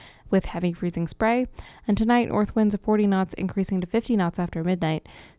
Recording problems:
high frequencies cut off; severe; nothing above 4 kHz

